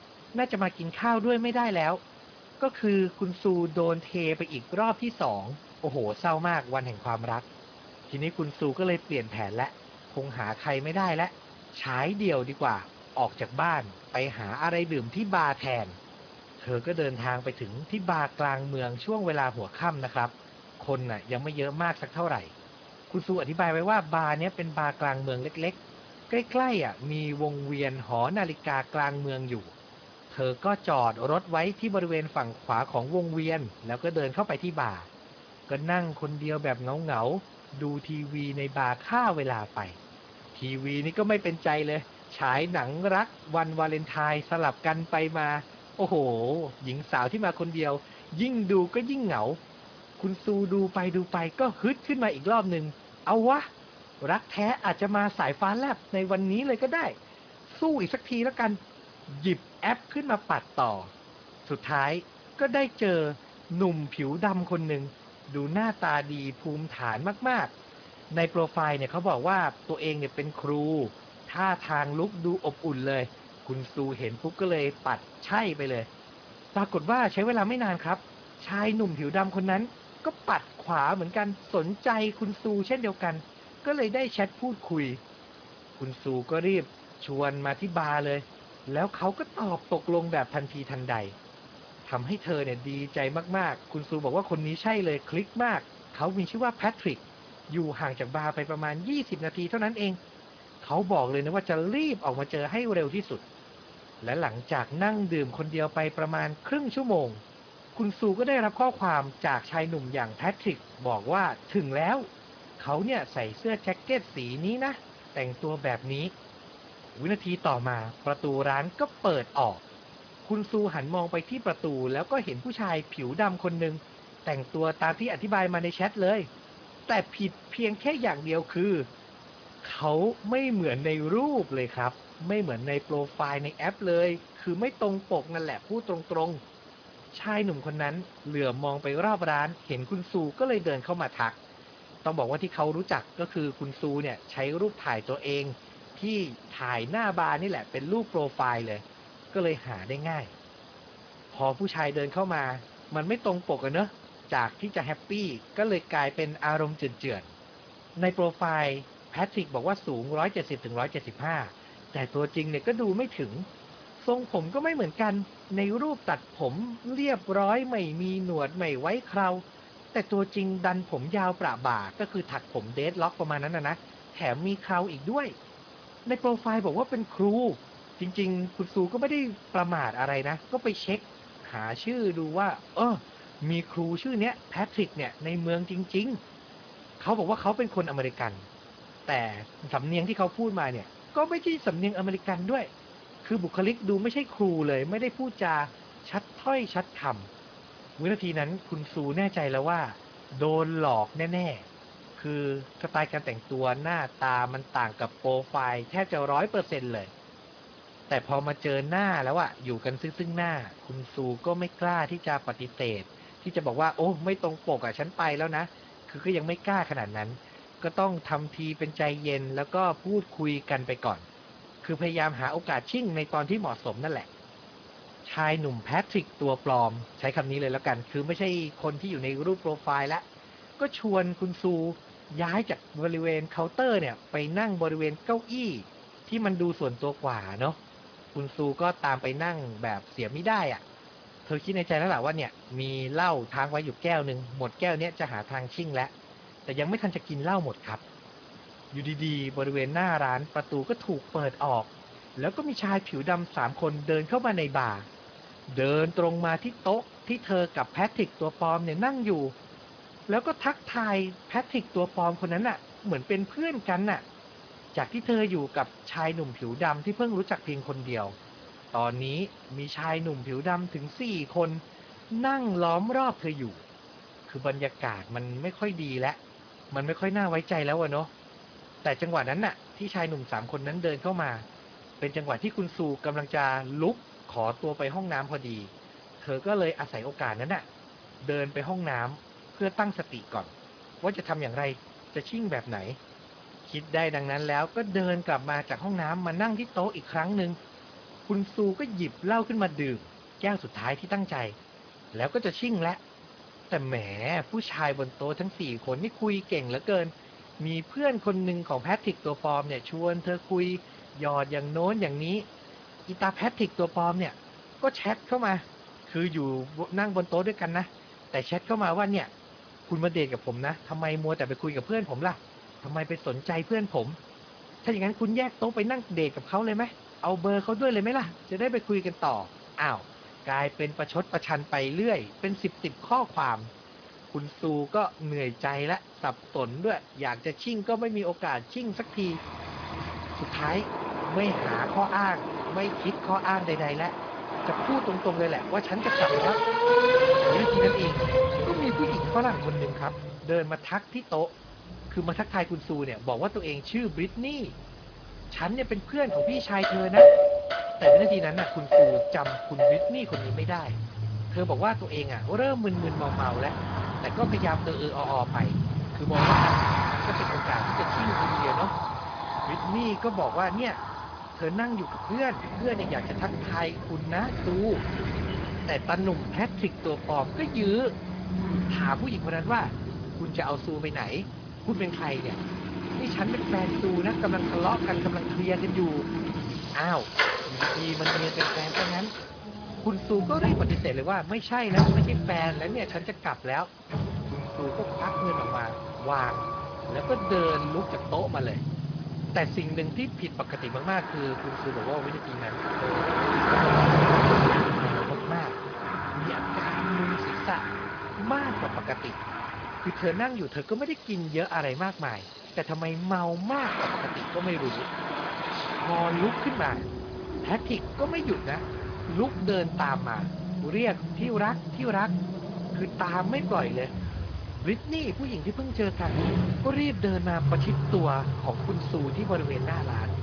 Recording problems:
garbled, watery; badly
high frequencies cut off; noticeable; nothing above 5 kHz
traffic noise; very loud; from 5:40 on; 2 dB above the speech
hiss; noticeable; throughout; 20 dB below the speech

